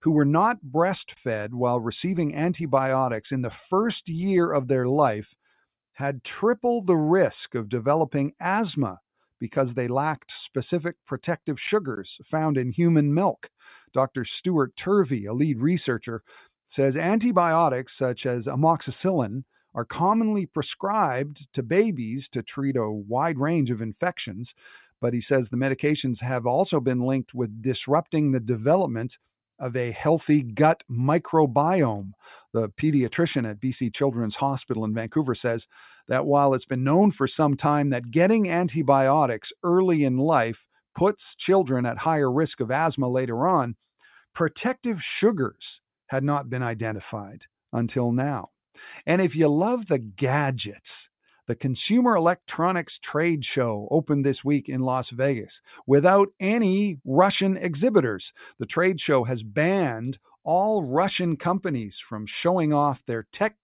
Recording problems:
high frequencies cut off; severe; nothing above 4 kHz

